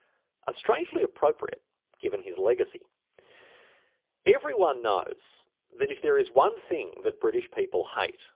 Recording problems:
phone-call audio; poor line; nothing above 3.5 kHz

